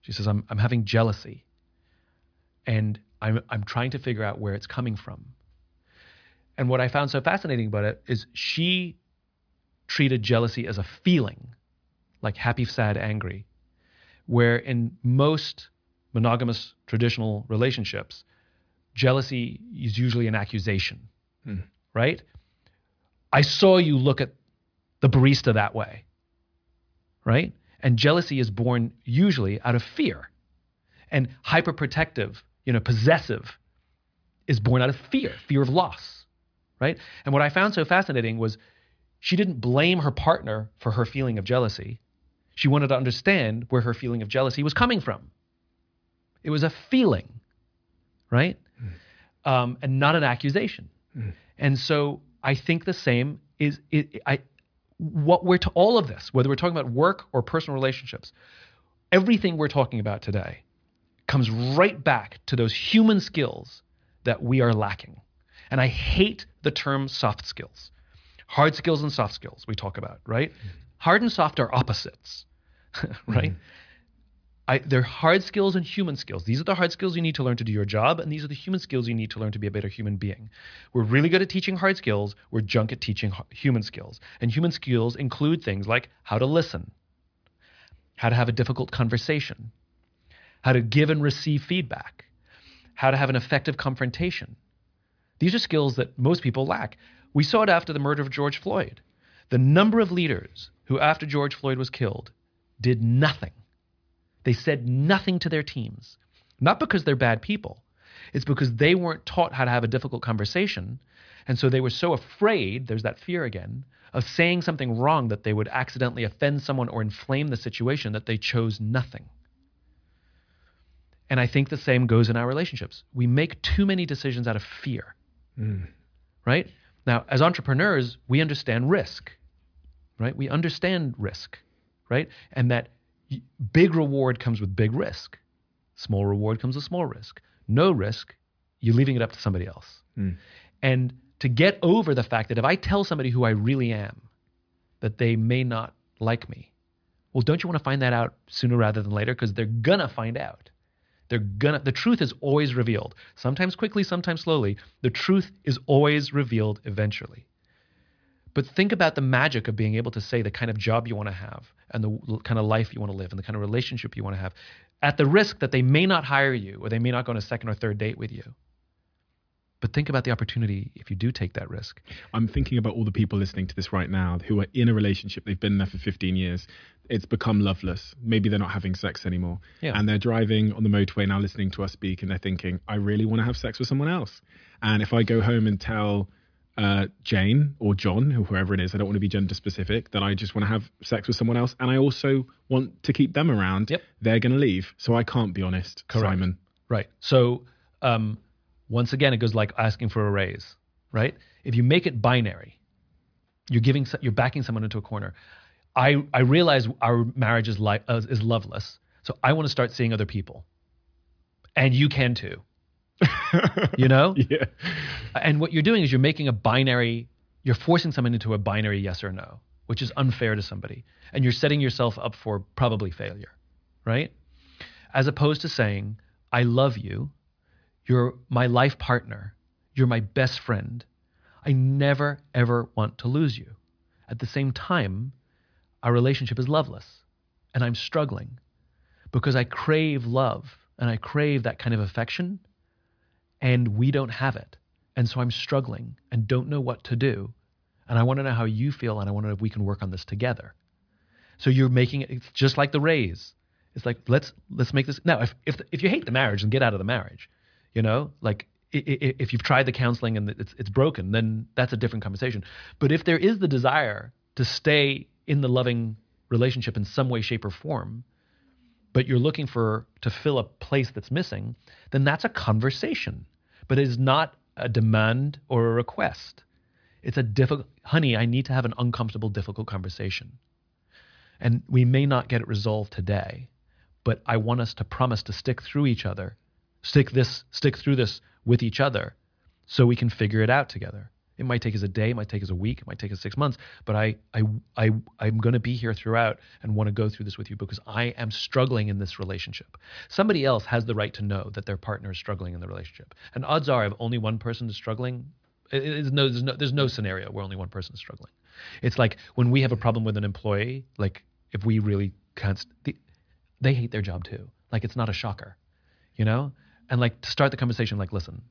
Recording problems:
high frequencies cut off; noticeable; nothing above 5.5 kHz

